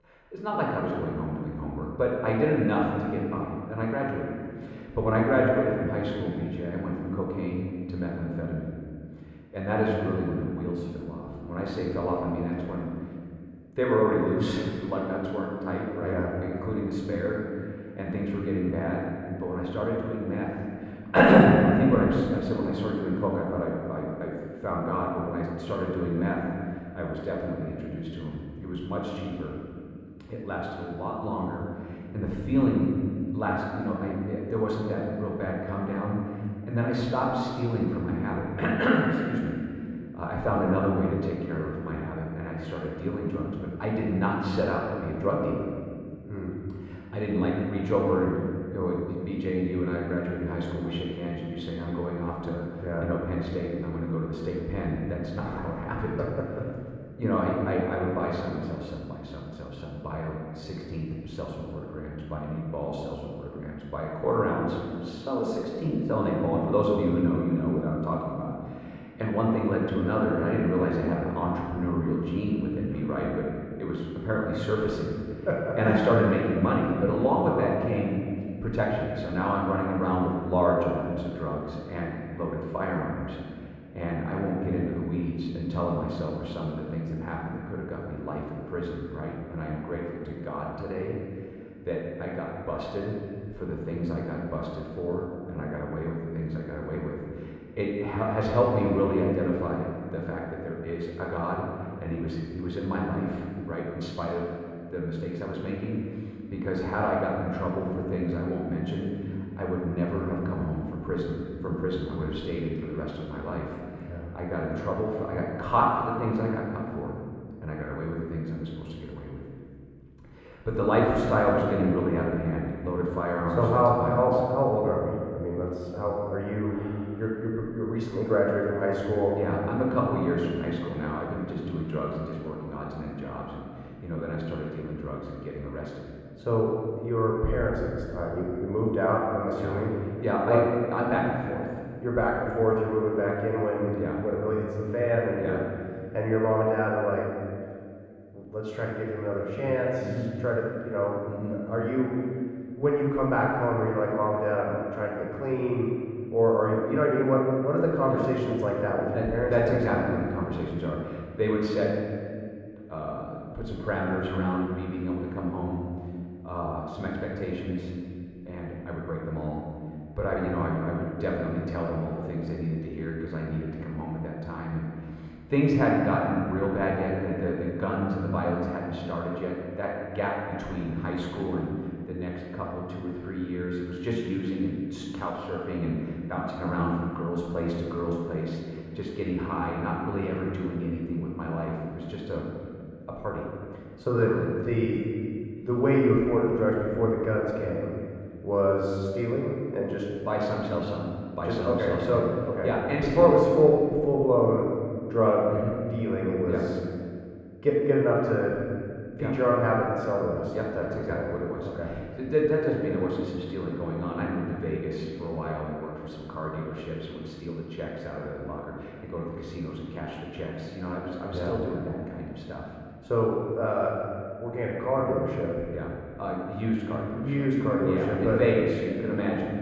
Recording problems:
room echo; noticeable; dies away in 2 s
high frequencies cut off; noticeable; nothing above 8 kHz
off-mic speech; somewhat distant
muffled; very slightly; fading above 2.5 kHz

